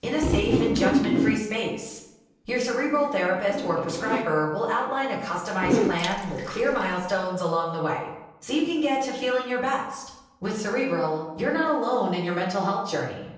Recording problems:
off-mic speech; far
room echo; noticeable; dies away in 0.7 s
high frequencies cut off; noticeable; nothing above 8 kHz
household noises; very faint; until 7 s; 1 dB above the speech

